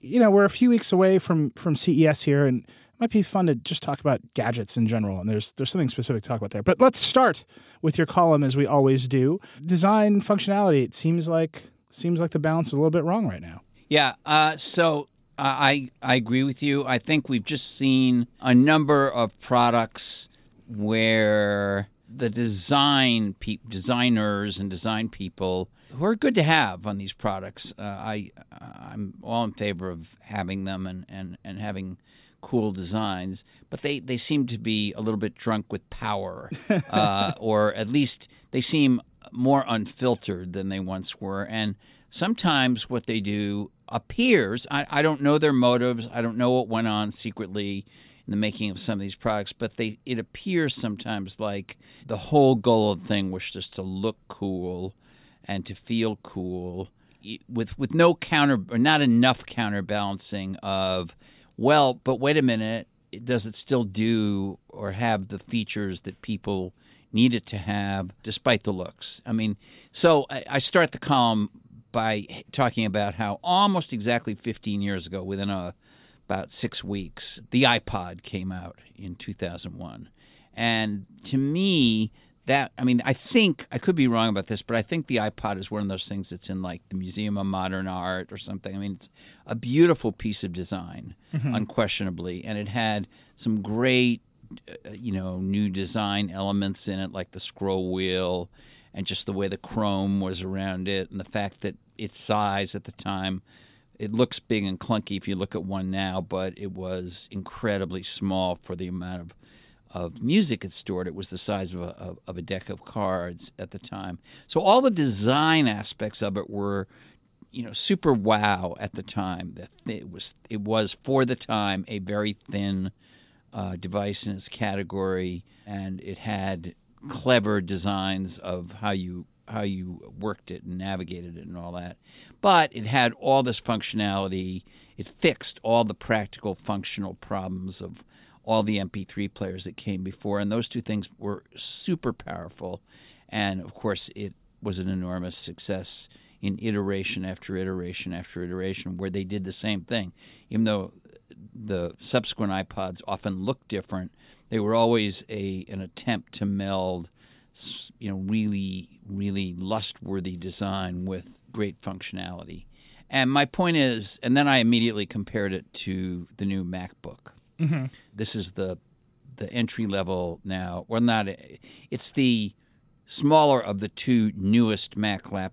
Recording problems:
high frequencies cut off; severe; nothing above 4 kHz

